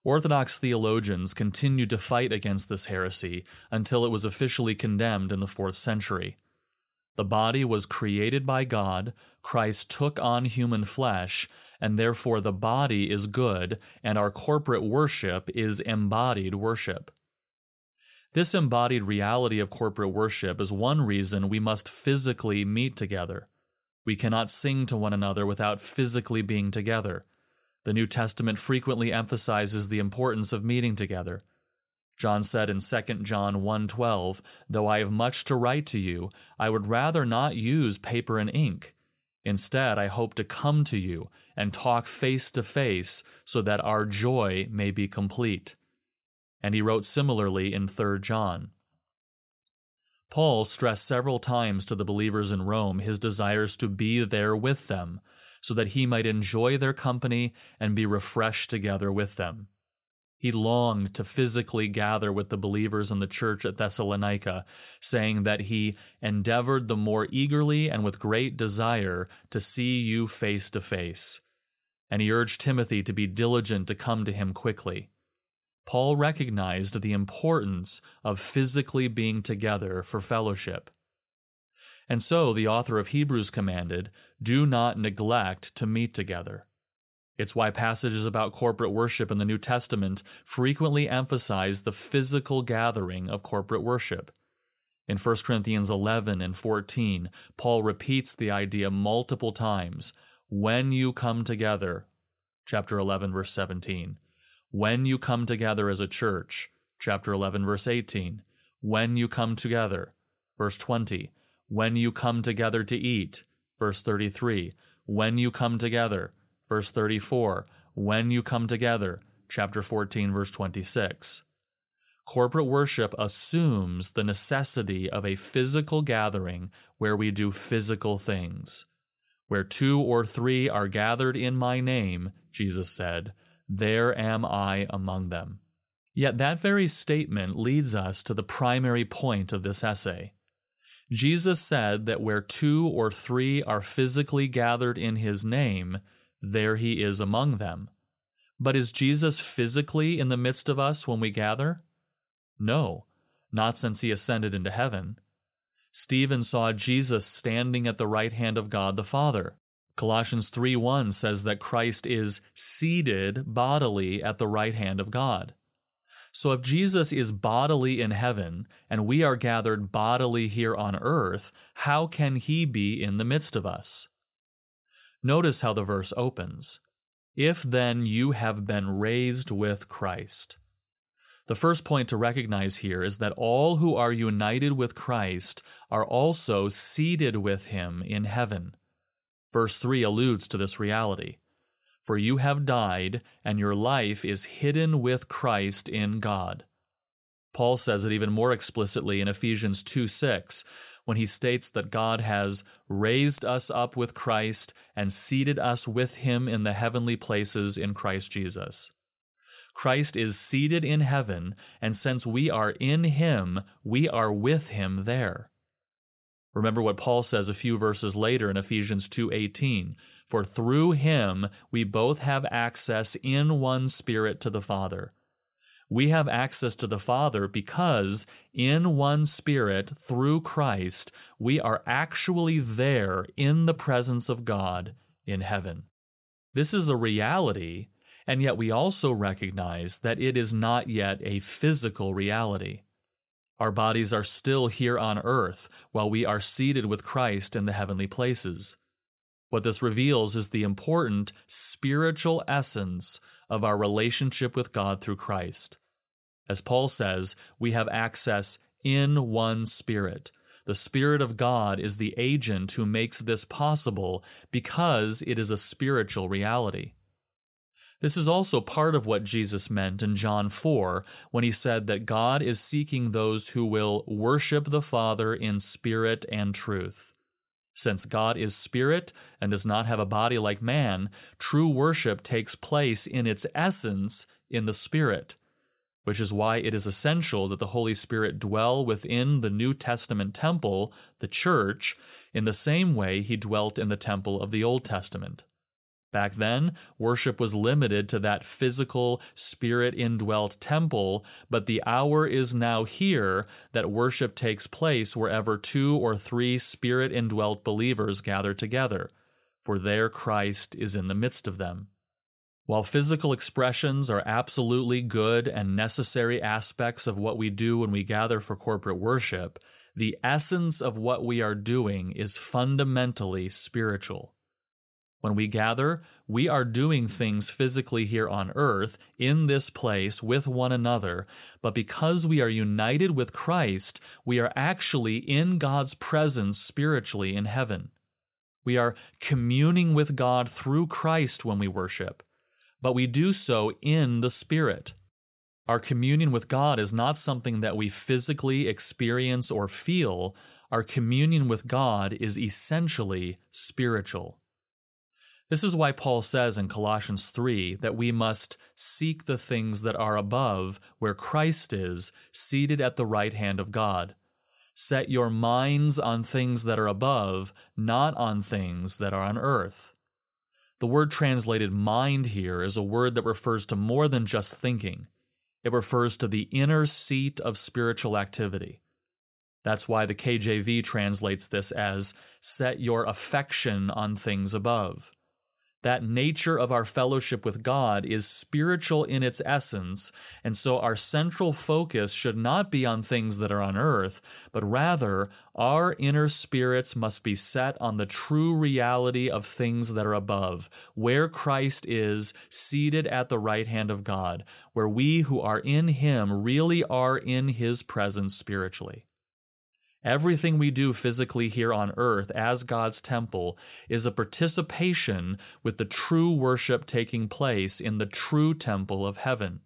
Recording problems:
high frequencies cut off; severe; nothing above 4 kHz

